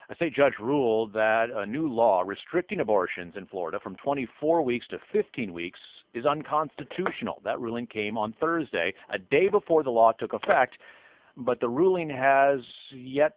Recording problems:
phone-call audio; poor line
phone ringing; noticeable; from 5 to 11 s; peak 9 dB below the speech

